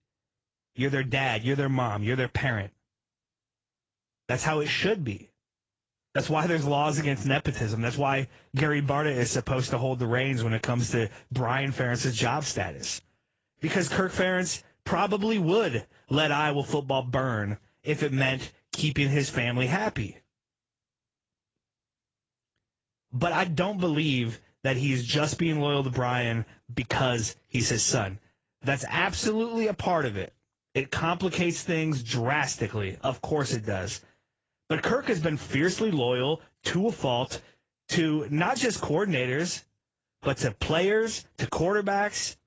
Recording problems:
high frequencies cut off; noticeable; nothing above 7.5 kHz
garbled, watery; slightly

